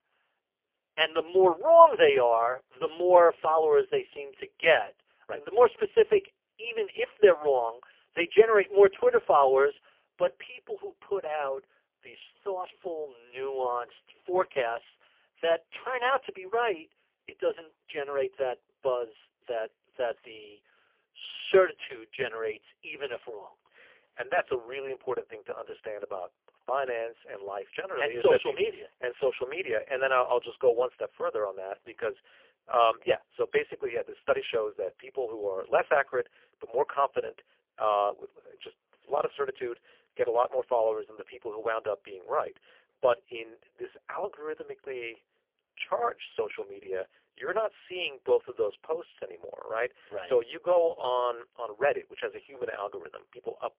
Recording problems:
phone-call audio; poor line; nothing above 3 kHz

